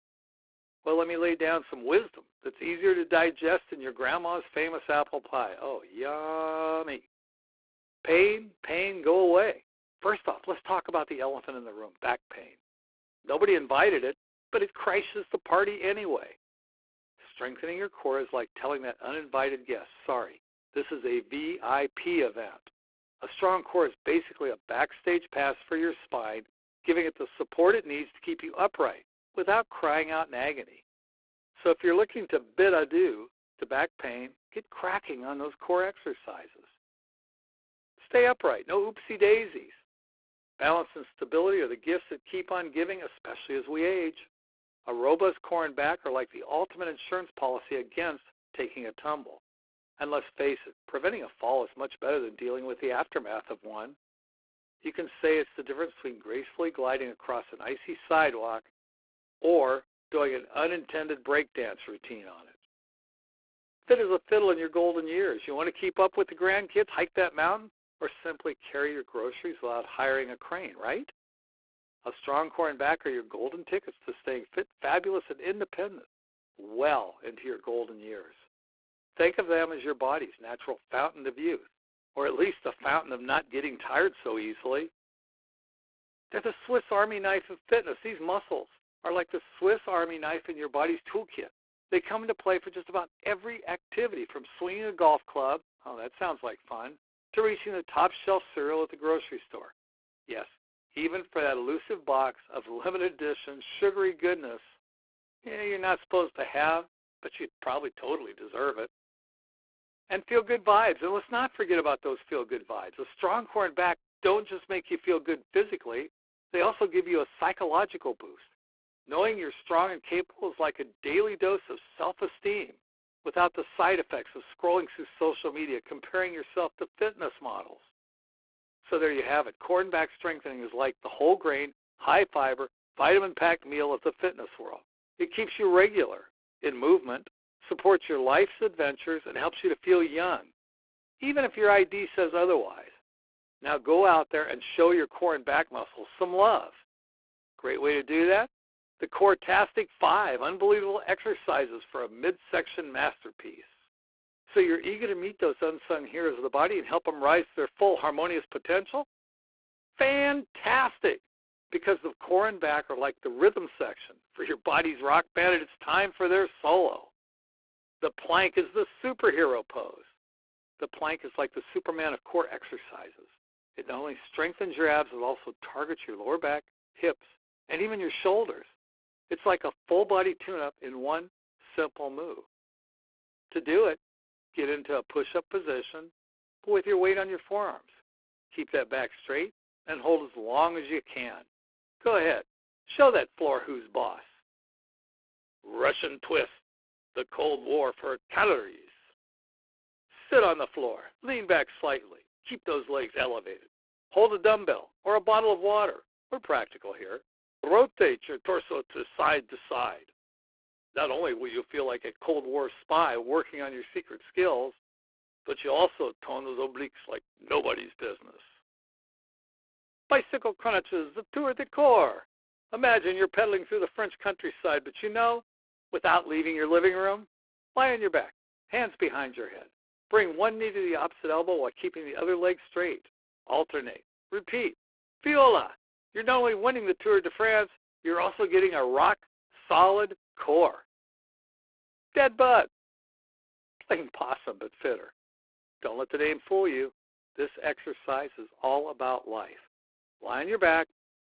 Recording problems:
phone-call audio; poor line; nothing above 4 kHz

